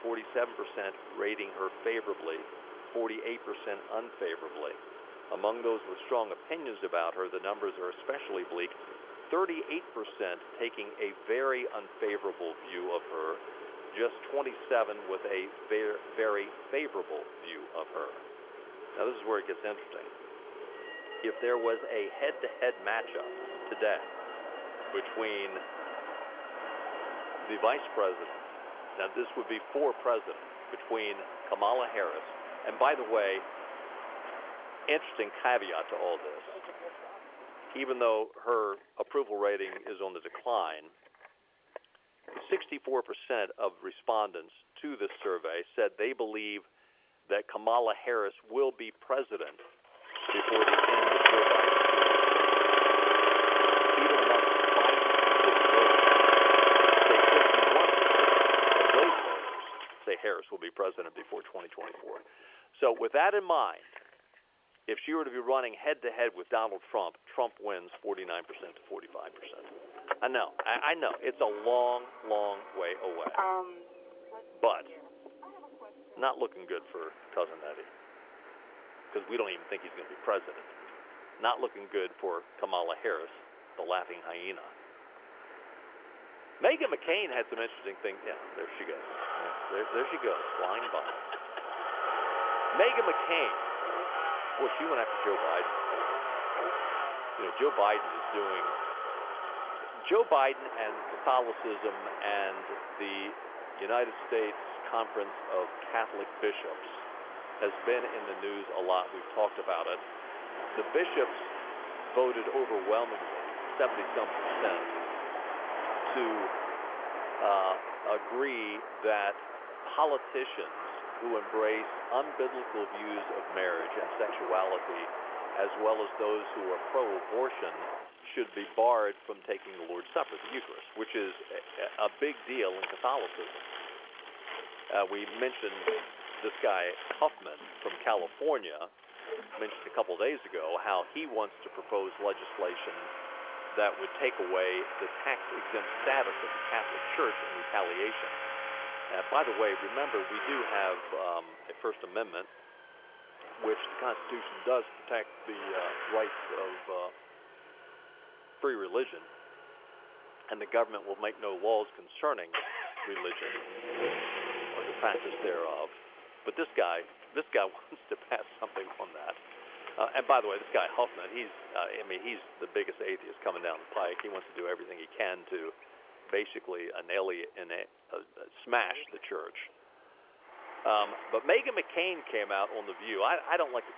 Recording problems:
phone-call audio; nothing above 3.5 kHz
traffic noise; very loud; throughout; 2 dB above the speech

